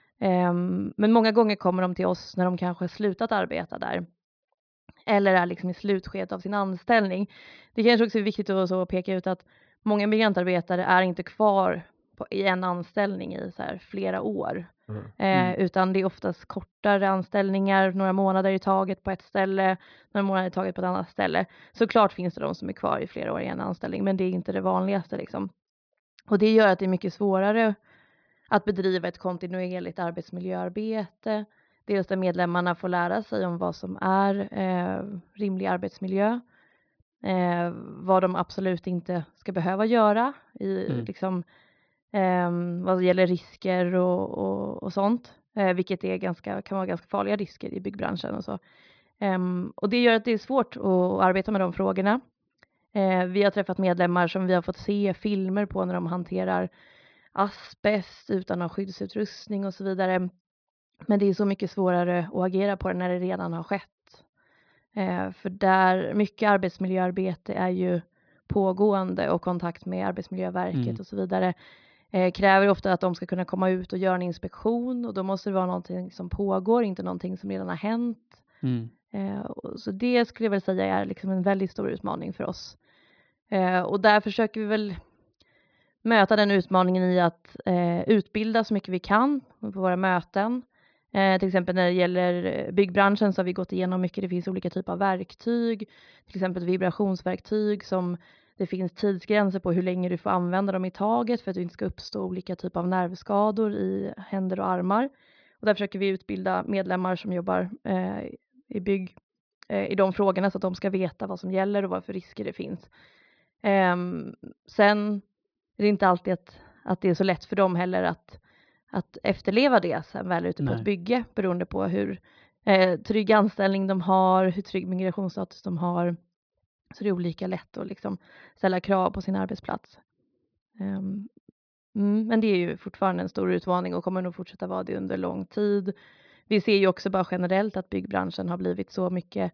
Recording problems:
high frequencies cut off; noticeable; nothing above 5.5 kHz

